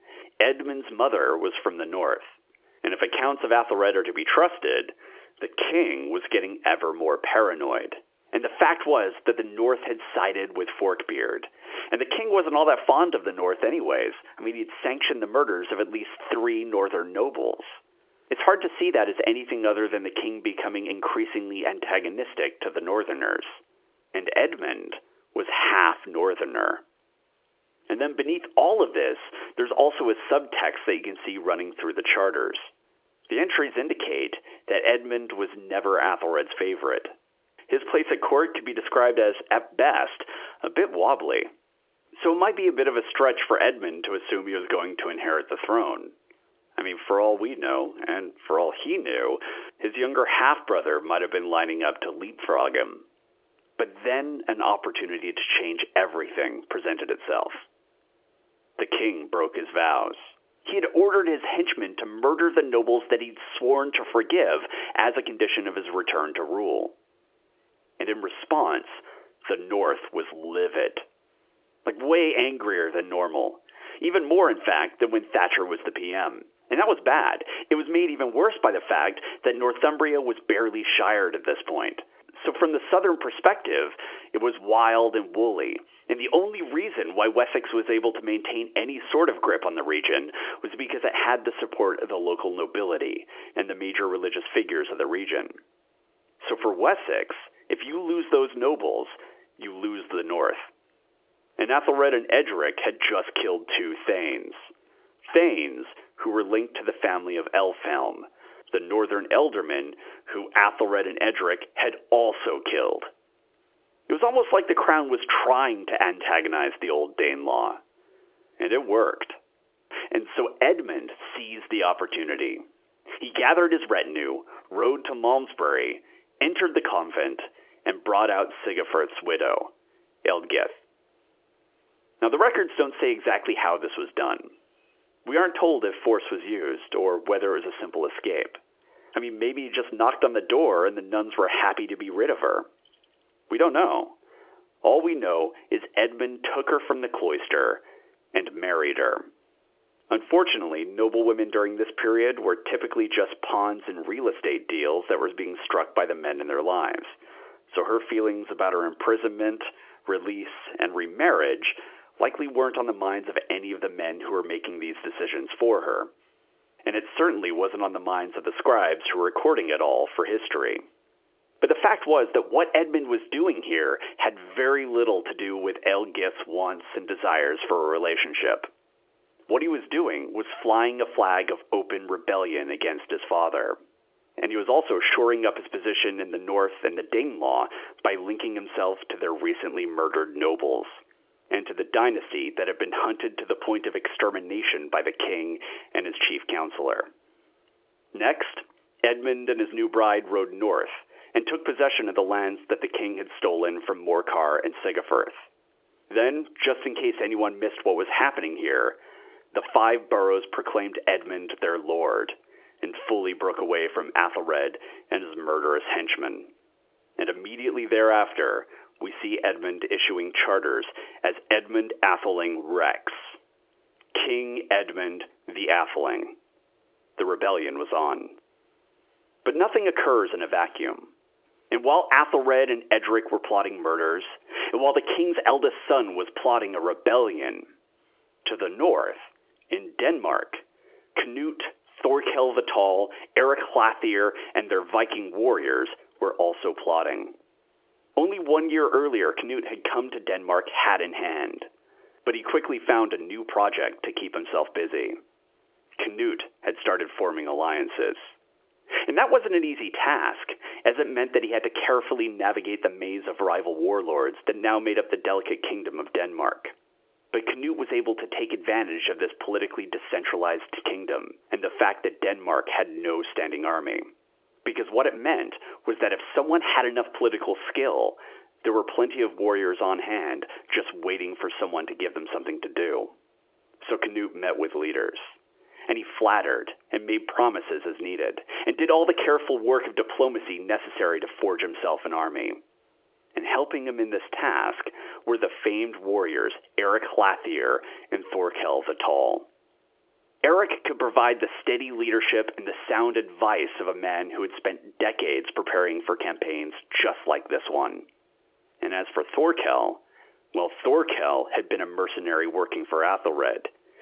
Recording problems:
squashed, flat; heavily
phone-call audio; nothing above 3.5 kHz

